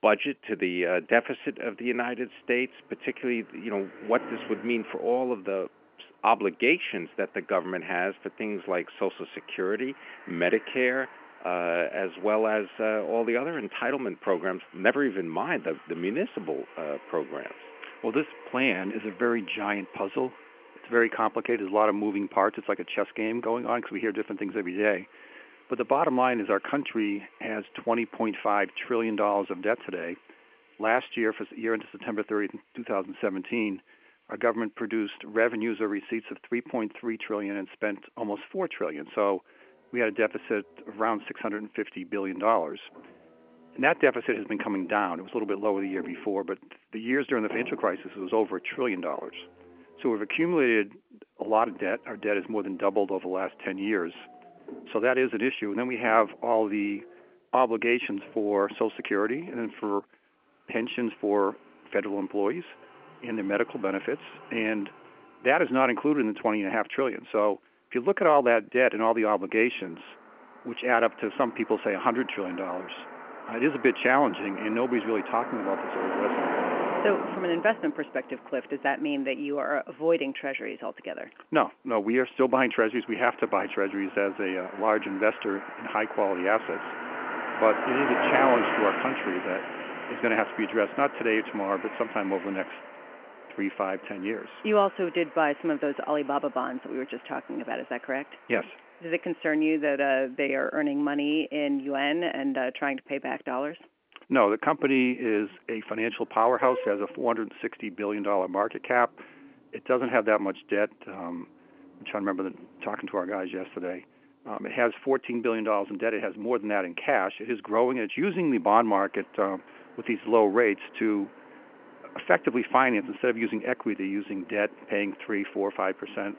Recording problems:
phone-call audio
traffic noise; loud; throughout; 10 dB below the speech

